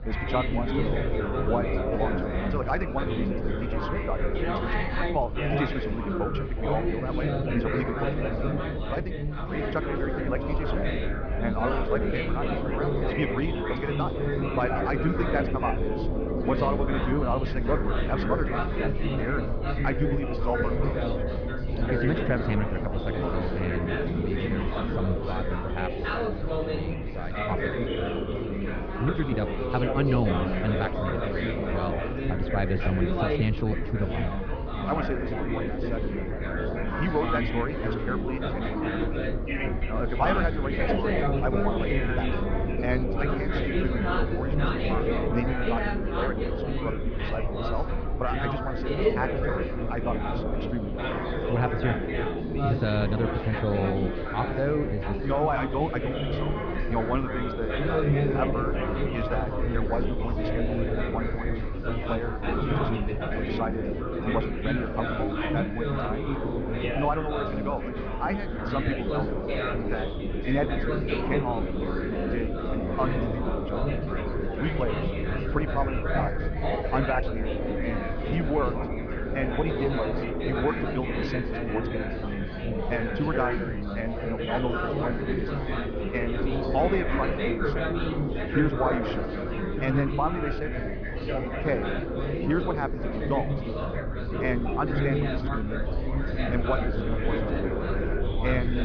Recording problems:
wrong speed, natural pitch; too fast; 1.5 times normal speed
high frequencies cut off; noticeable; nothing above 5.5 kHz
muffled; very slightly; fading above 3 kHz
chatter from many people; very loud; throughout; 2 dB above the speech
low rumble; noticeable; throughout; 20 dB below the speech

